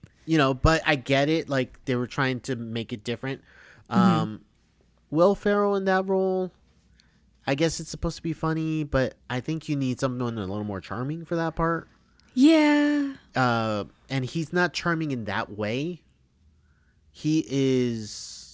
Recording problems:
high frequencies cut off; noticeable; nothing above 8 kHz

